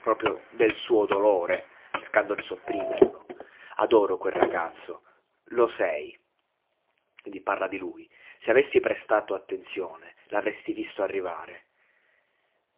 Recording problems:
phone-call audio; poor line; nothing above 3.5 kHz
traffic noise; loud; until 4.5 s; 4 dB below the speech

